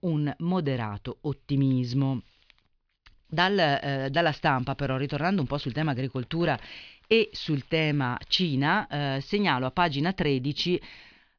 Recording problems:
high frequencies cut off; noticeable; nothing above 5.5 kHz

